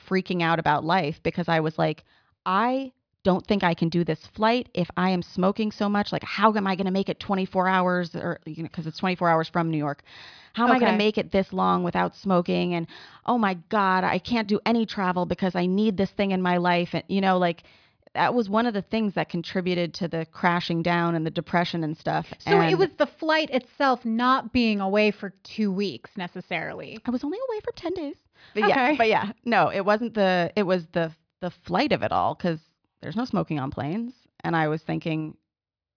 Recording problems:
high frequencies cut off; noticeable; nothing above 5.5 kHz

